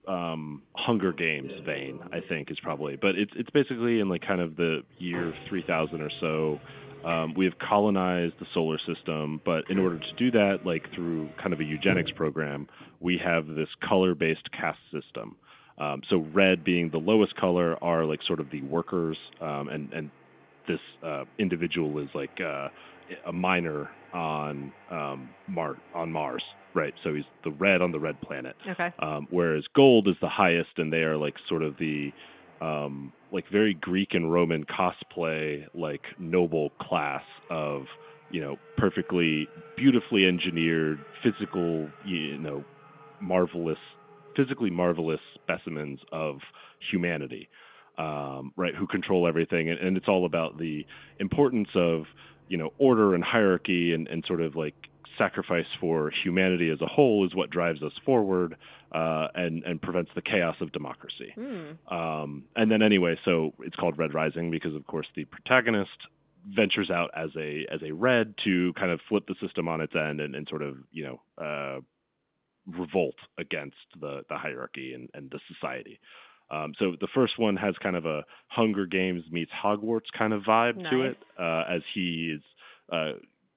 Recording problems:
phone-call audio; nothing above 3.5 kHz
traffic noise; faint; throughout; 20 dB below the speech

